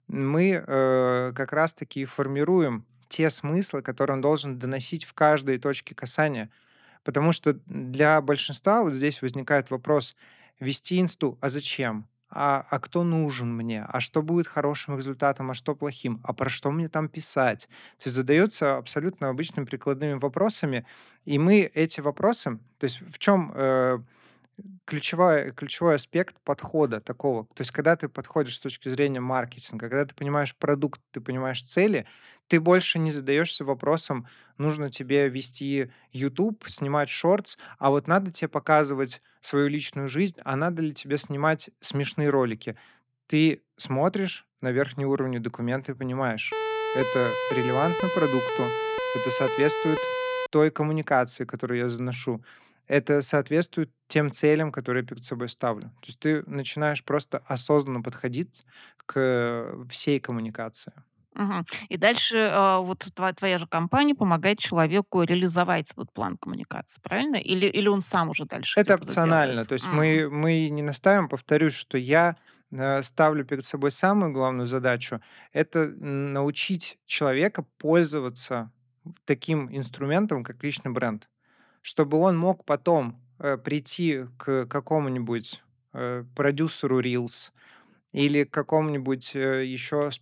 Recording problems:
high frequencies cut off; severe; nothing above 4 kHz
siren; noticeable; from 47 to 50 s; peak 2 dB below the speech

